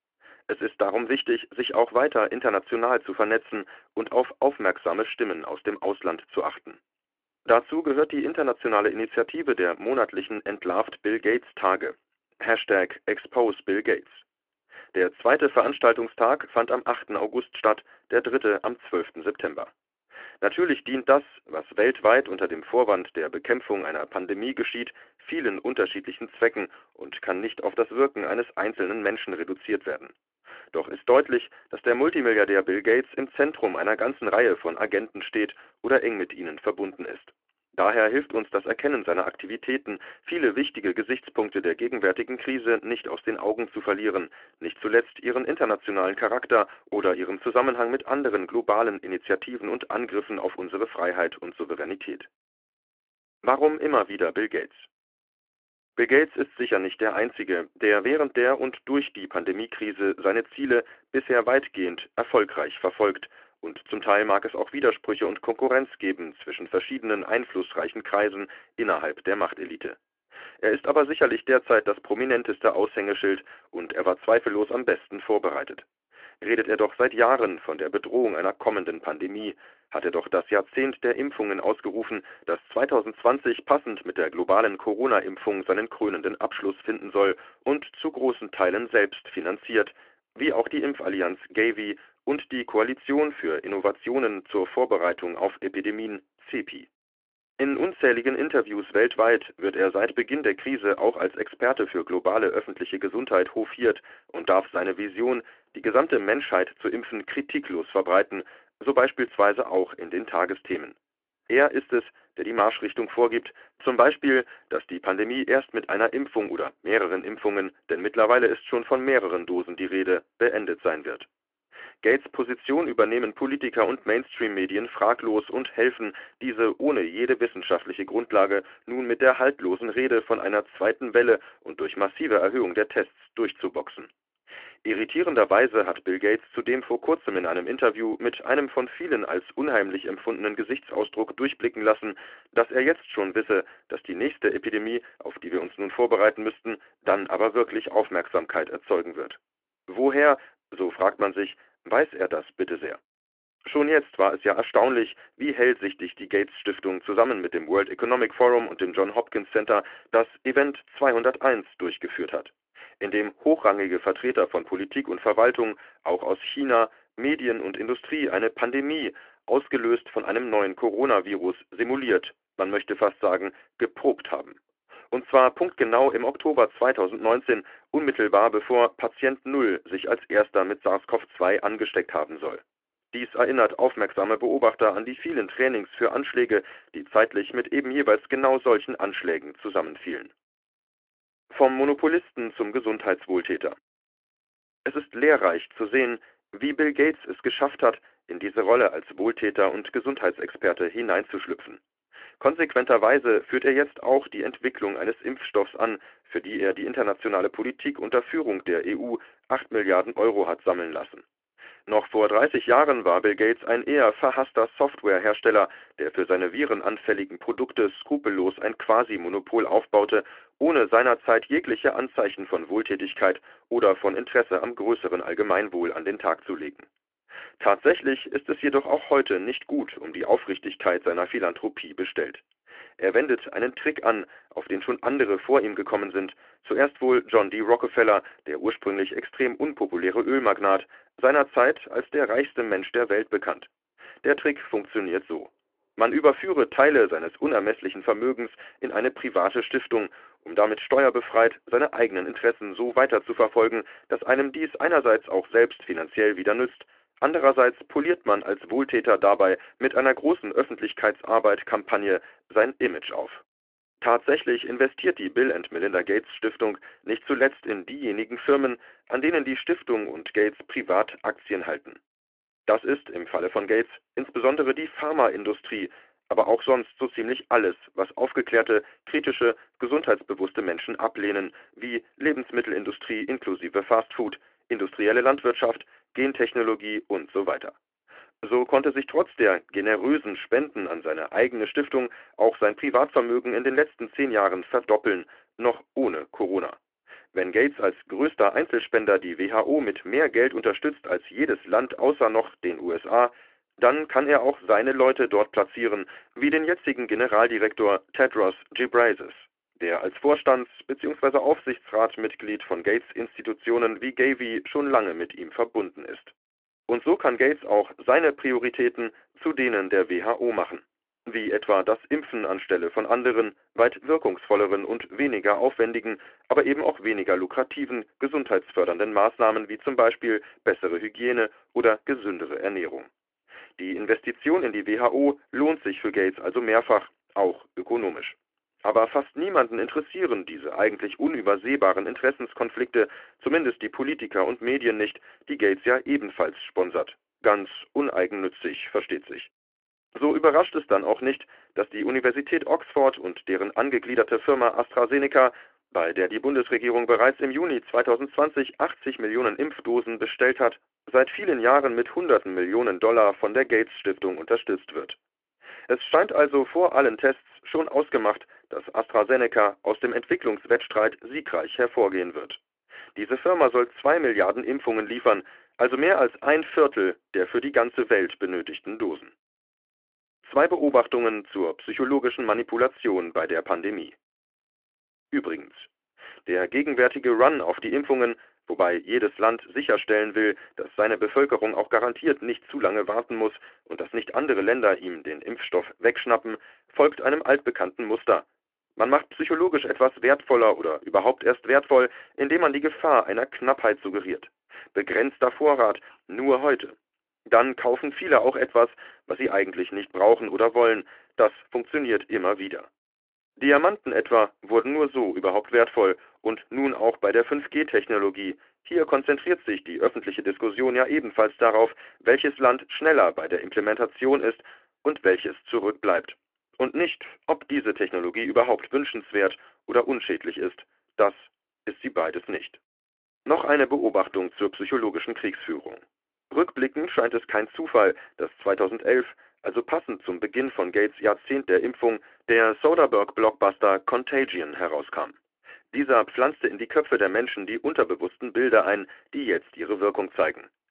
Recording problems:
phone-call audio

